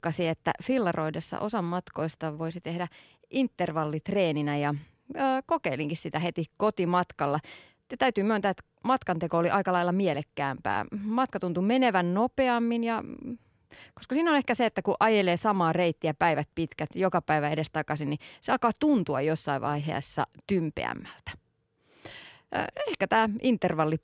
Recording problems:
high frequencies cut off; severe; nothing above 4 kHz

